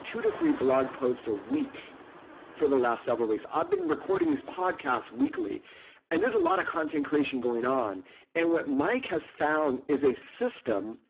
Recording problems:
phone-call audio; poor line
distortion; slight; 10 dB below the speech
traffic noise; noticeable; until 5.5 s; 20 dB below the speech

